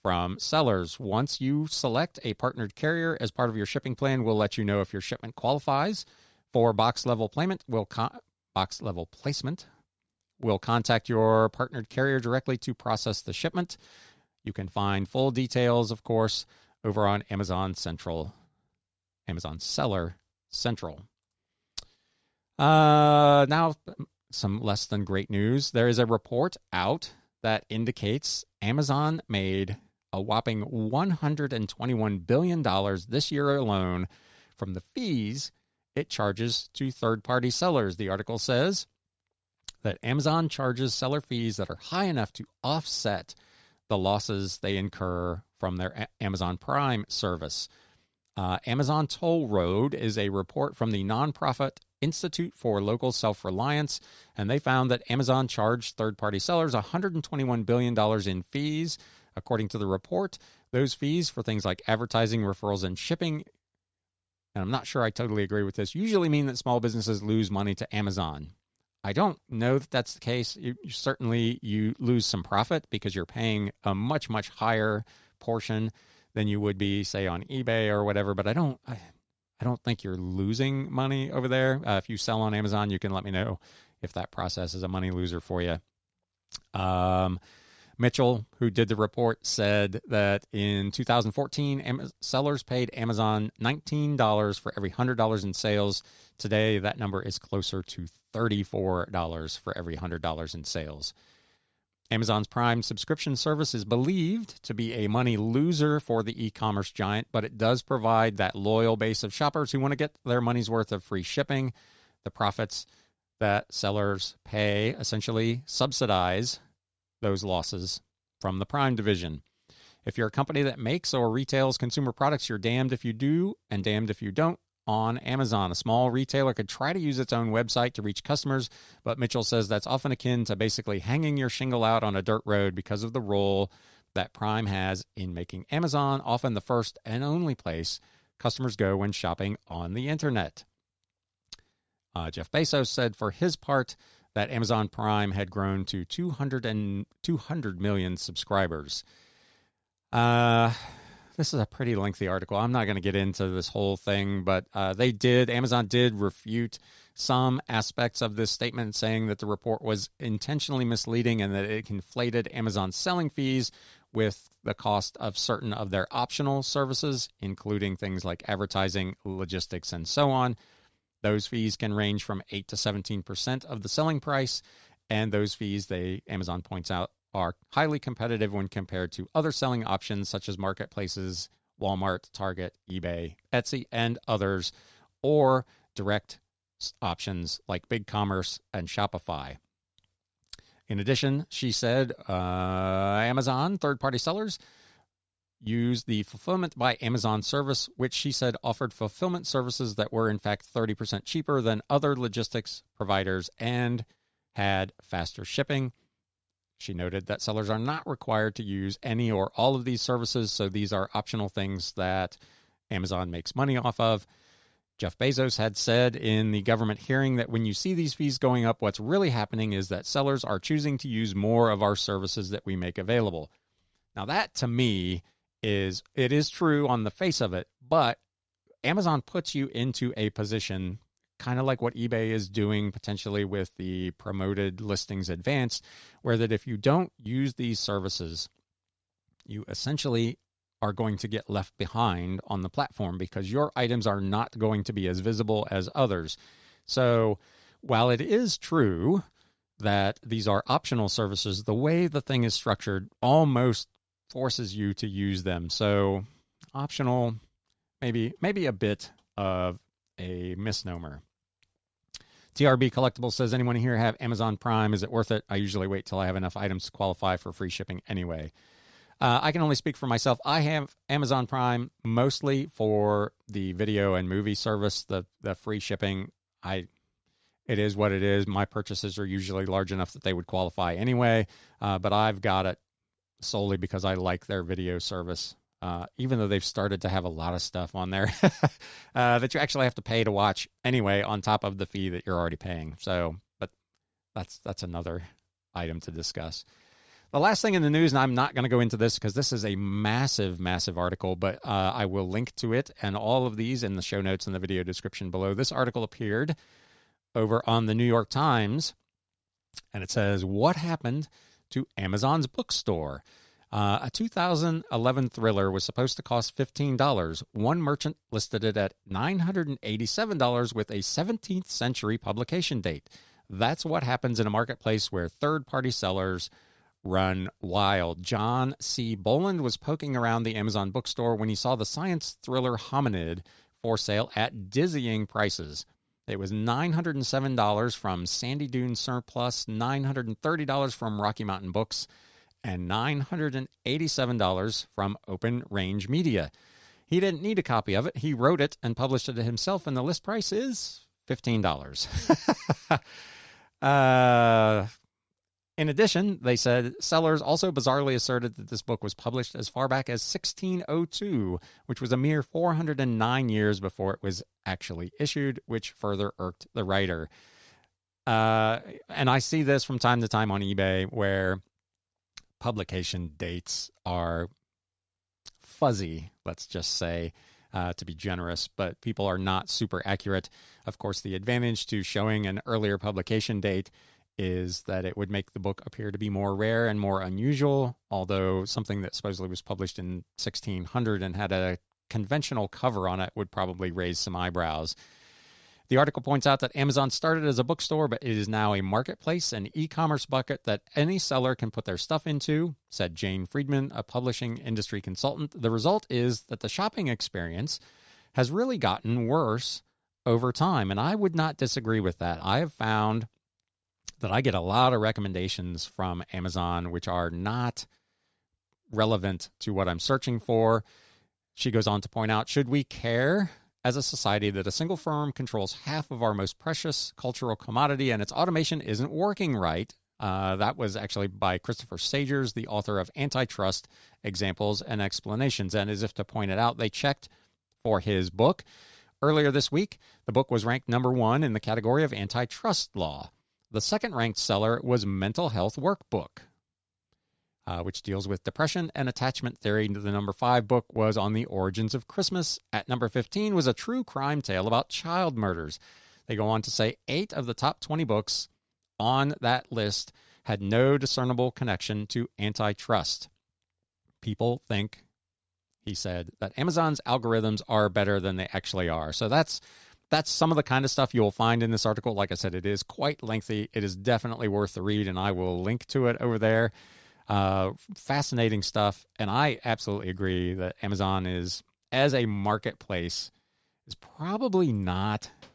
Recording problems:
high frequencies cut off; noticeable; nothing above 8 kHz

